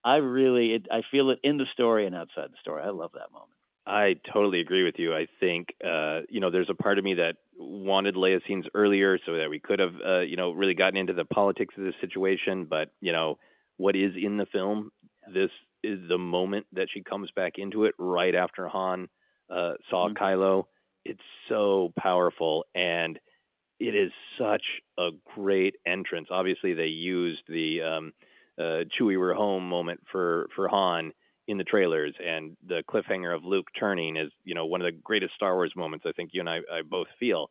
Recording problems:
phone-call audio; nothing above 3.5 kHz

